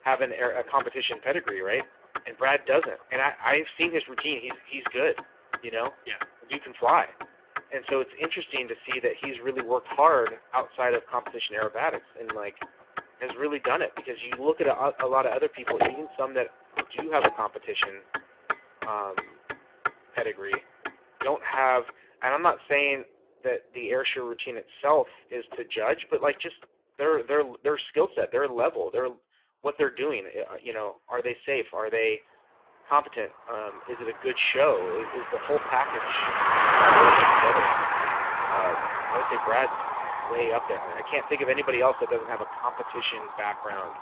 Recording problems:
phone-call audio; poor line
traffic noise; loud; throughout; as loud as the speech

